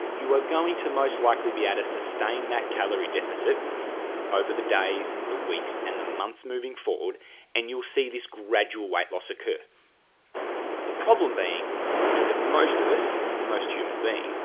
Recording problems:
phone-call audio; nothing above 3.5 kHz
wind noise on the microphone; heavy; until 6 s and from 10 s on; 2 dB below the speech

